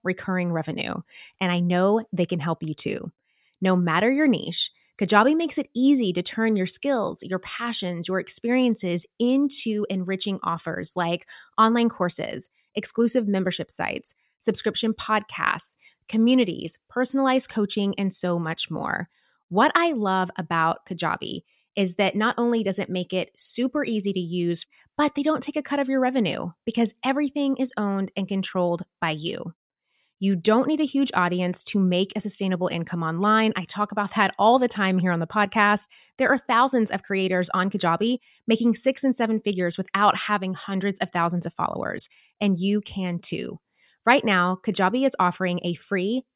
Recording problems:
high frequencies cut off; severe; nothing above 4 kHz

